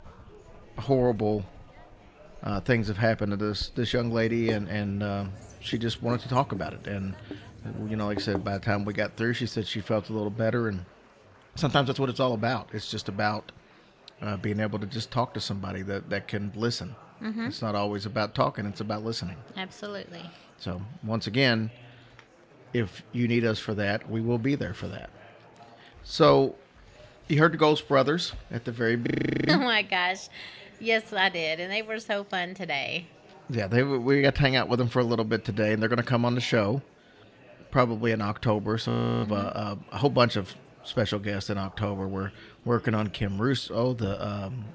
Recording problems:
high frequencies cut off; noticeable; nothing above 8 kHz
household noises; noticeable; until 9 s; 15 dB below the speech
murmuring crowd; faint; throughout; 25 dB below the speech
audio freezing; at 29 s and at 39 s

